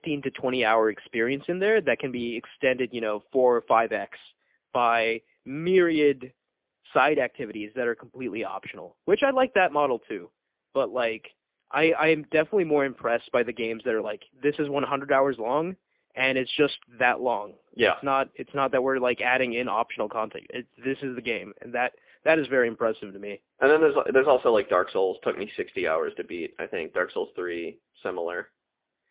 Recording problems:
phone-call audio; poor line

